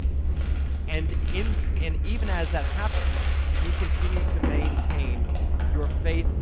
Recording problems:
high frequencies cut off; severe; nothing above 4 kHz
household noises; loud; throughout; 1 dB below the speech
low rumble; loud; throughout; 8 dB below the speech
murmuring crowd; faint; throughout; 20 dB below the speech

